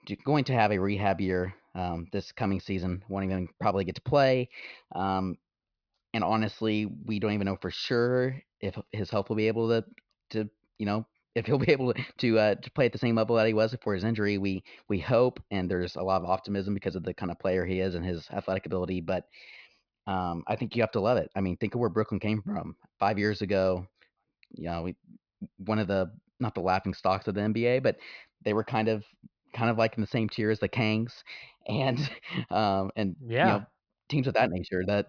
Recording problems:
high frequencies cut off; noticeable; nothing above 5.5 kHz

